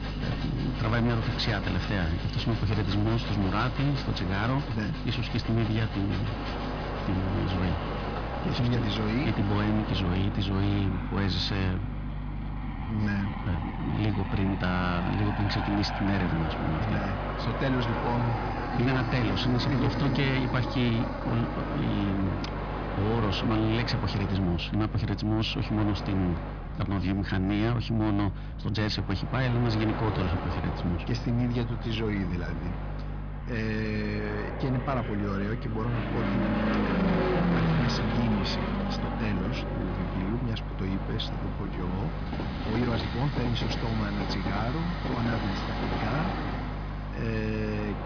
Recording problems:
high frequencies cut off; noticeable; nothing above 5.5 kHz
distortion; slight; 10 dB below the speech
train or aircraft noise; loud; throughout; 5 dB below the speech
electrical hum; noticeable; throughout; 50 Hz, 15 dB below the speech
uneven, jittery; strongly; from 4.5 to 45 s

